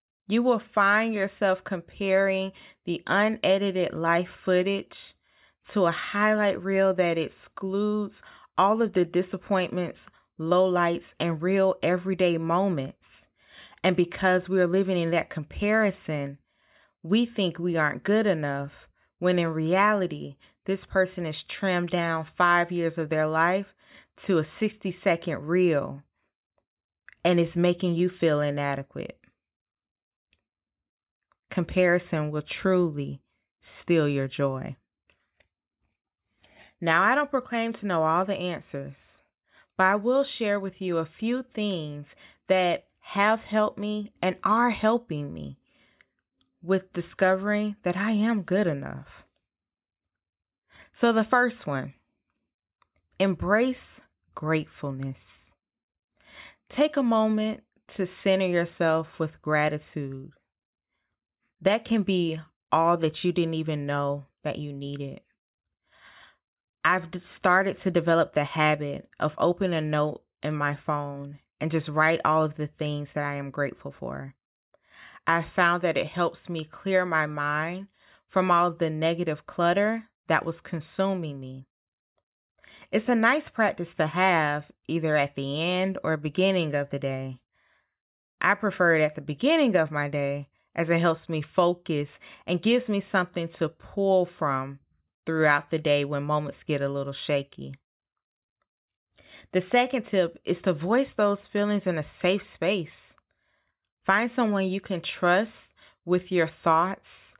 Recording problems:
high frequencies cut off; severe; nothing above 4 kHz

